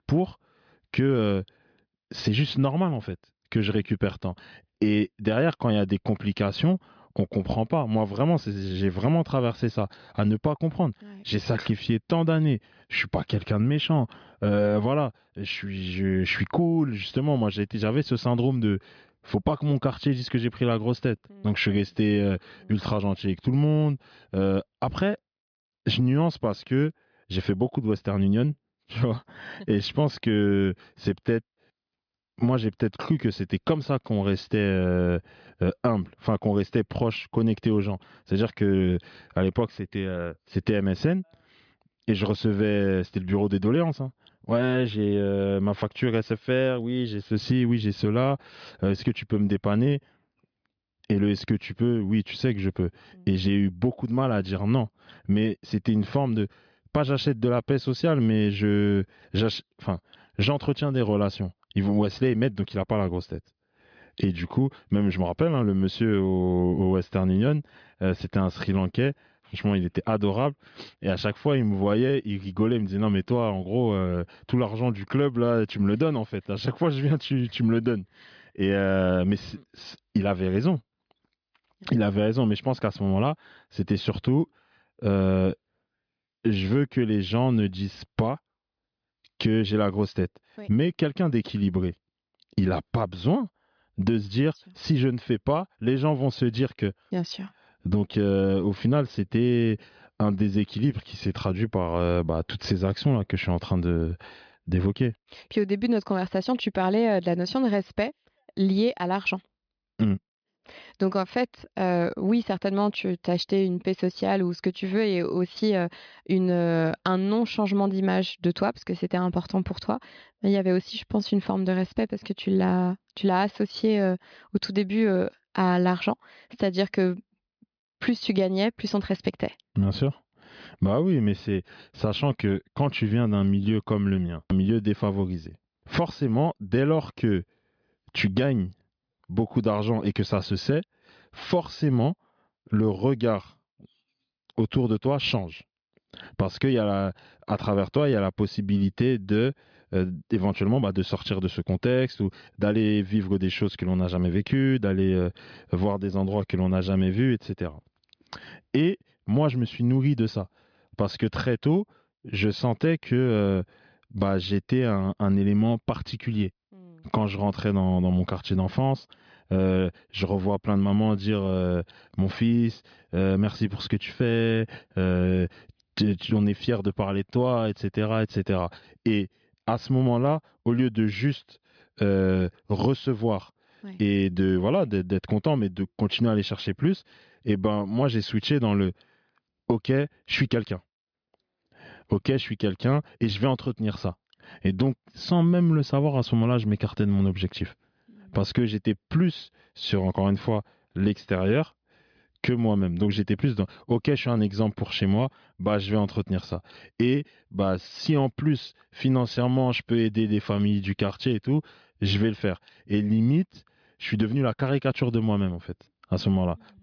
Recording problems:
high frequencies cut off; noticeable; nothing above 5.5 kHz

